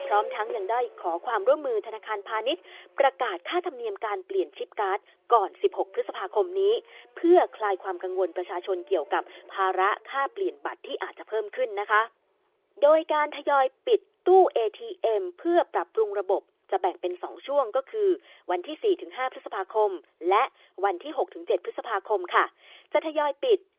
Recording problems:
phone-call audio; nothing above 3.5 kHz
traffic noise; faint; throughout; 20 dB below the speech

